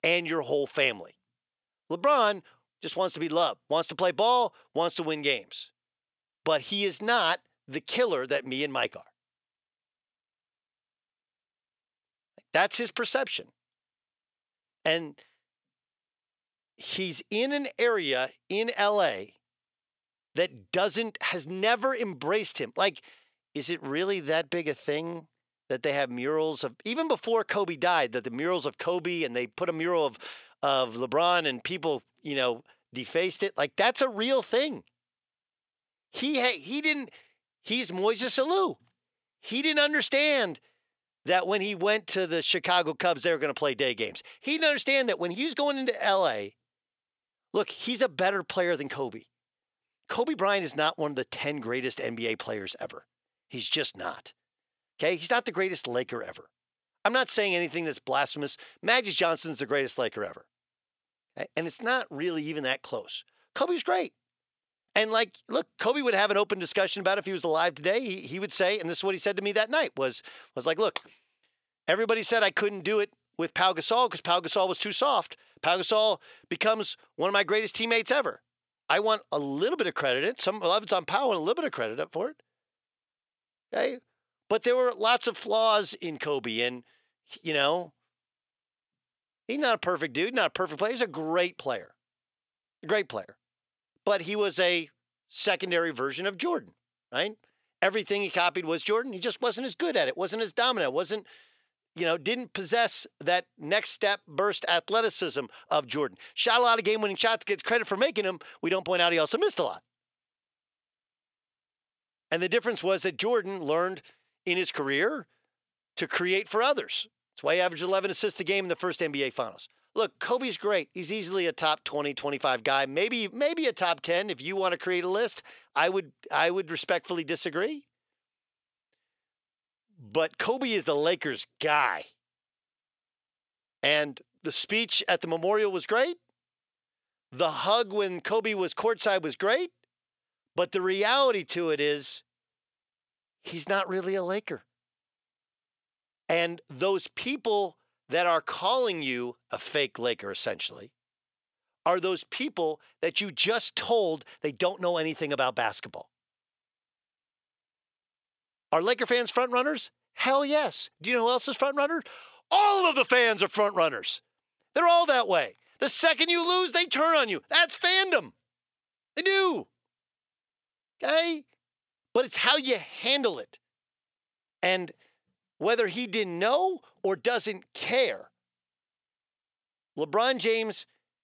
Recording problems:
high frequencies cut off; severe; nothing above 4 kHz
thin; somewhat; fading below 450 Hz

